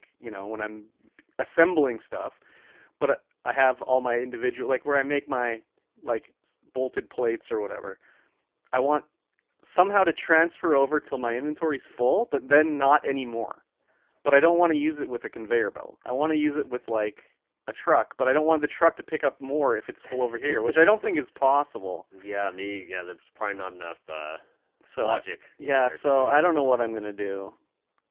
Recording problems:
phone-call audio; poor line; nothing above 3 kHz

